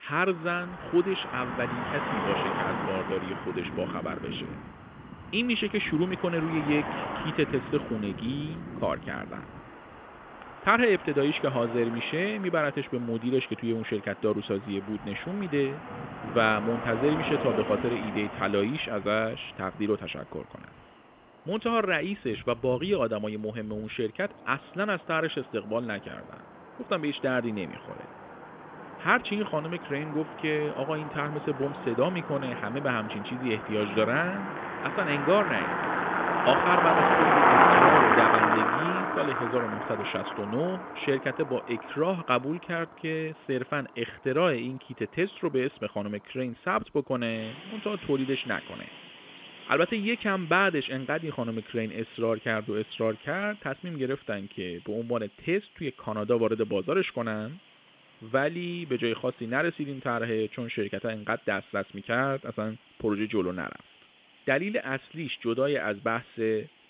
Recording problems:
phone-call audio; nothing above 3.5 kHz
traffic noise; very loud; throughout; 1 dB above the speech

